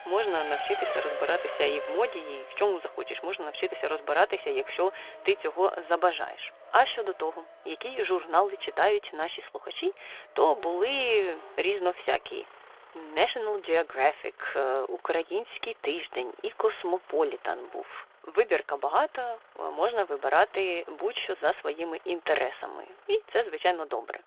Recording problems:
phone-call audio
traffic noise; noticeable; throughout; 10 dB below the speech

